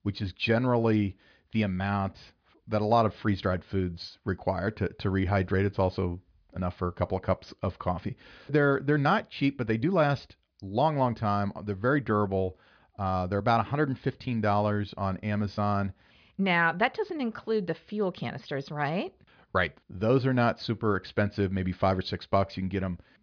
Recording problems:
high frequencies cut off; noticeable; nothing above 5.5 kHz

